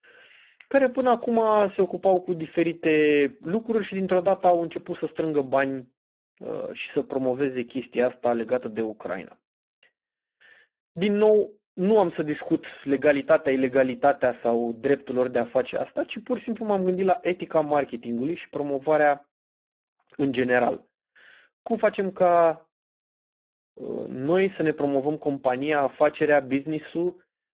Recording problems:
phone-call audio; poor line

